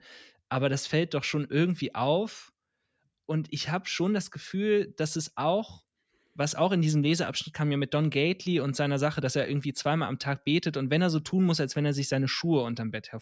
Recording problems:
high frequencies cut off; noticeable; nothing above 8 kHz

